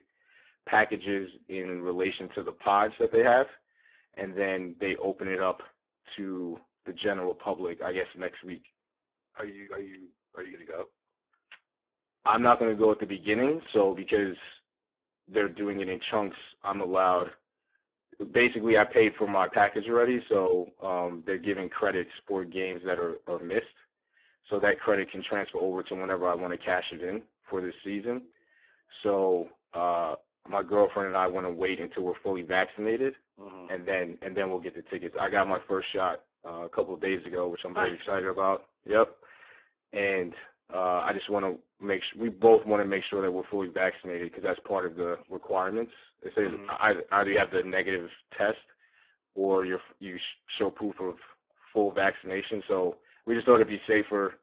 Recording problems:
phone-call audio; poor line

